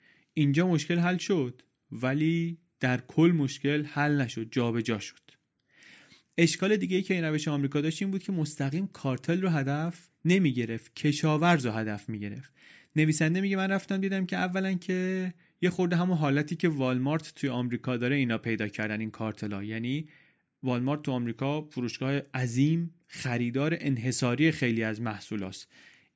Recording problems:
high frequencies cut off; noticeable; nothing above 8 kHz

